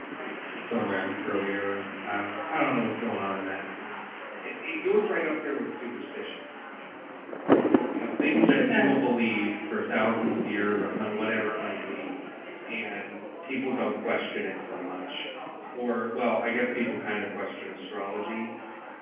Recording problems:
off-mic speech; far
room echo; noticeable; dies away in 0.7 s
phone-call audio
wind noise on the microphone; heavy; 3 dB below the speech
murmuring crowd; loud; throughout; 10 dB below the speech
animal sounds; faint; until 5.5 s; 25 dB below the speech

